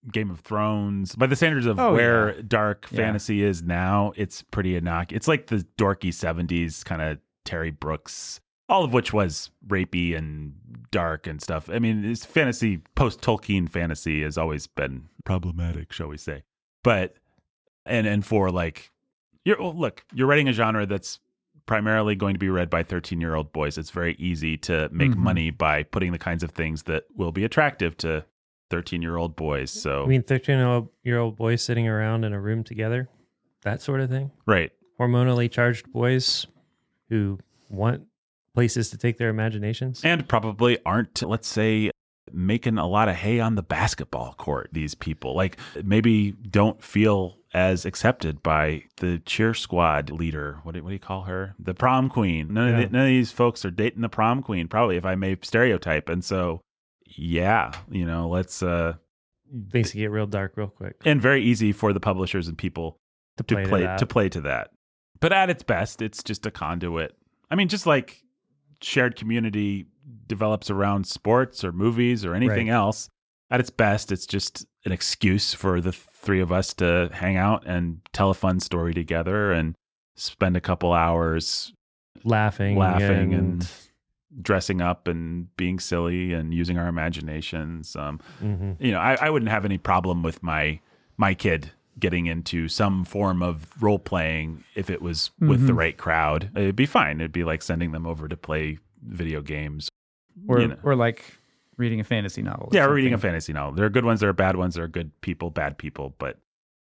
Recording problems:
high frequencies cut off; noticeable; nothing above 8 kHz

